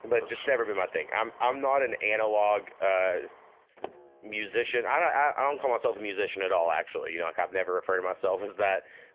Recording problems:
phone-call audio; nothing above 3.5 kHz
traffic noise; faint; throughout; 25 dB below the speech

